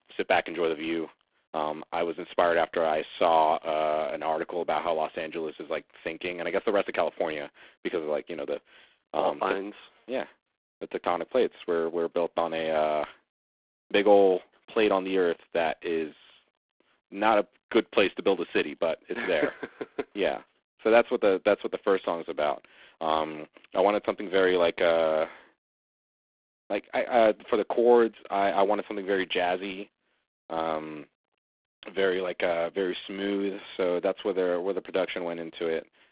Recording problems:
phone-call audio; poor line; nothing above 3.5 kHz

